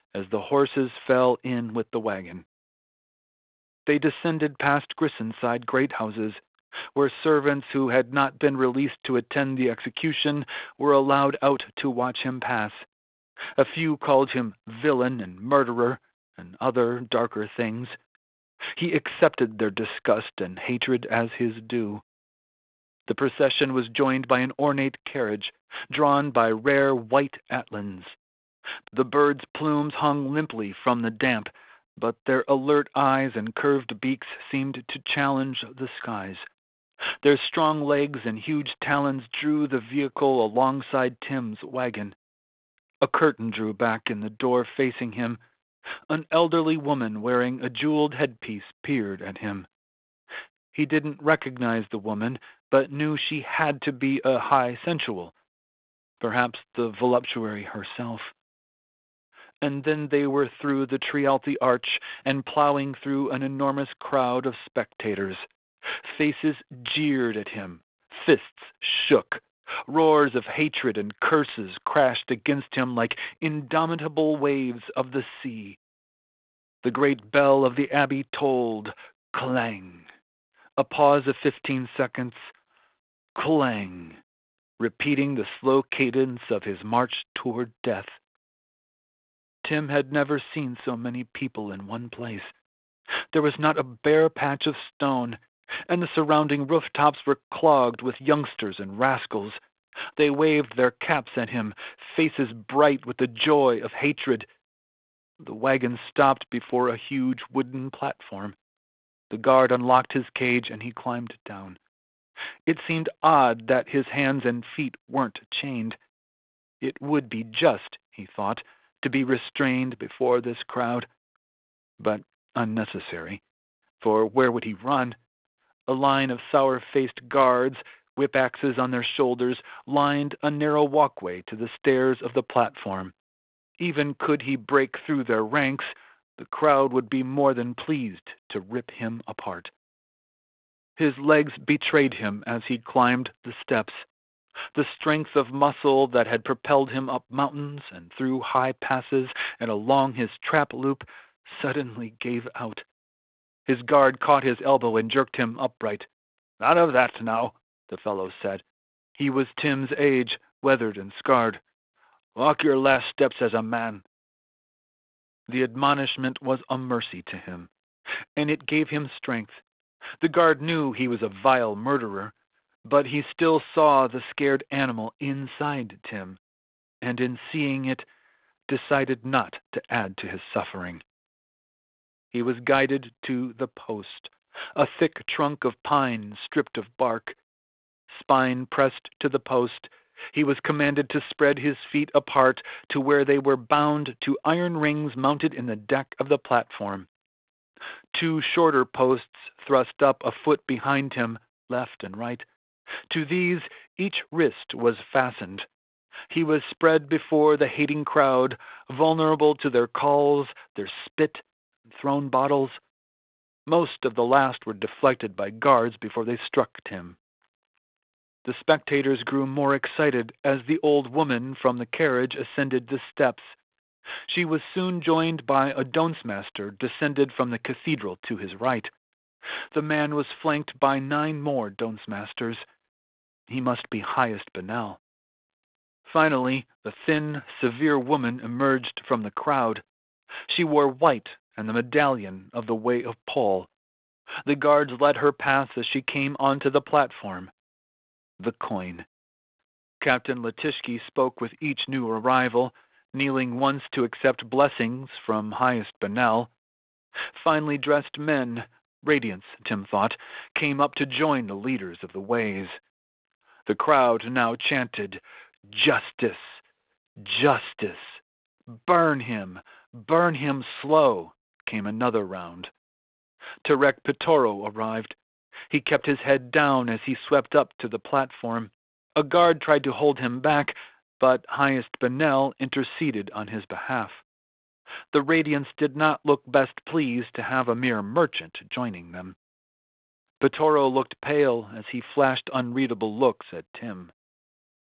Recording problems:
phone-call audio; nothing above 3.5 kHz

